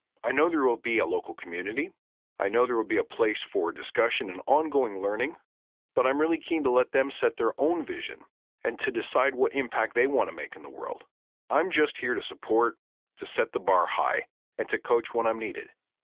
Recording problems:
phone-call audio; nothing above 3.5 kHz

